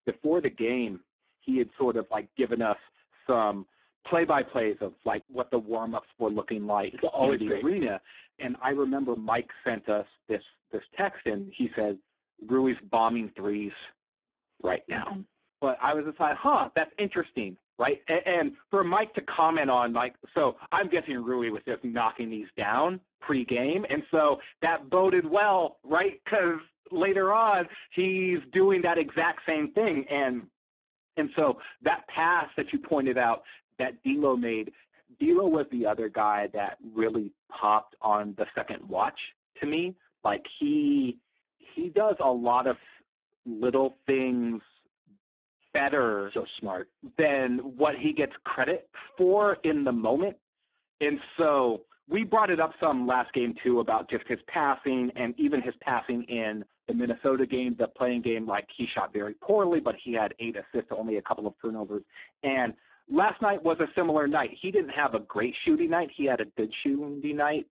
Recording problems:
phone-call audio; poor line

